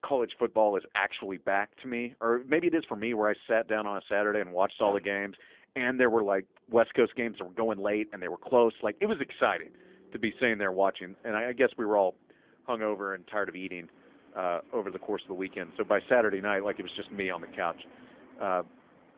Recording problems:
phone-call audio; nothing above 3.5 kHz
traffic noise; faint; throughout; 25 dB below the speech

